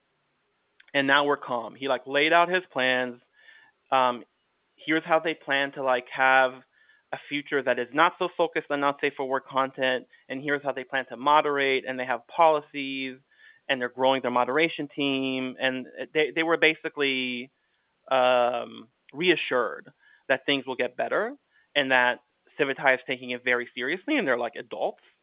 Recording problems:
phone-call audio

